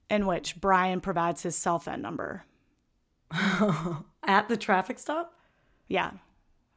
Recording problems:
high frequencies cut off; noticeable; nothing above 8 kHz

